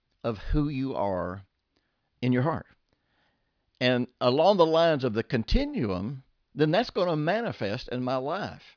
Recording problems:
high frequencies cut off; noticeable; nothing above 5.5 kHz

